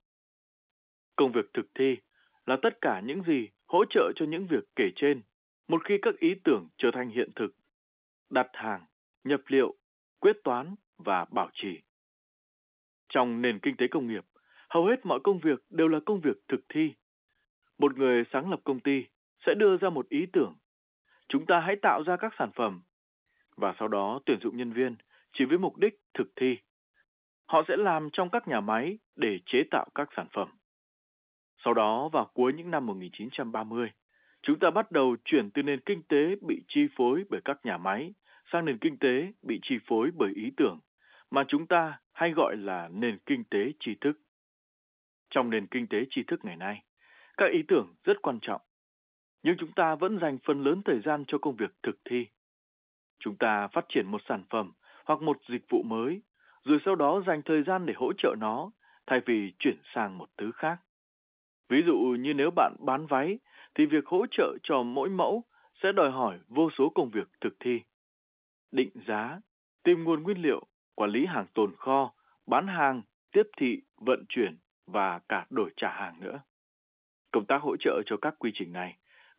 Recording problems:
phone-call audio; nothing above 3.5 kHz

